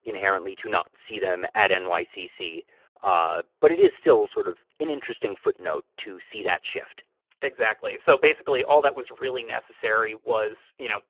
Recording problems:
phone-call audio; poor line

